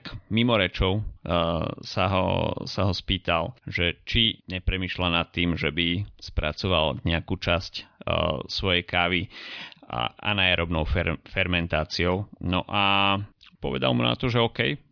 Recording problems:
high frequencies cut off; noticeable; nothing above 5.5 kHz

